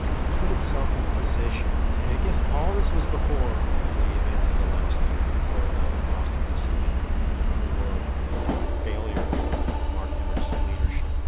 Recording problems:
high frequencies cut off; severe; nothing above 4 kHz
train or aircraft noise; very loud; throughout; 6 dB above the speech
low rumble; noticeable; throughout; 10 dB below the speech

